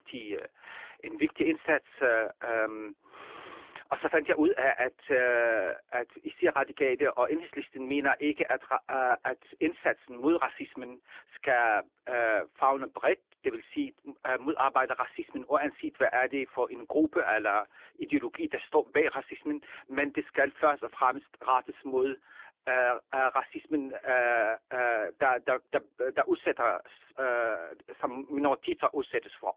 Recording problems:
phone-call audio

